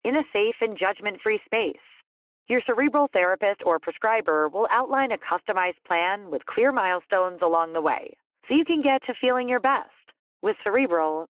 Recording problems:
phone-call audio

